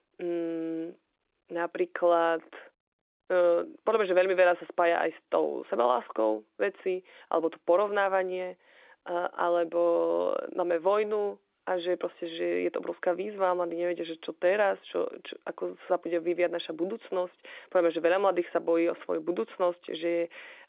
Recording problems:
phone-call audio; nothing above 3.5 kHz

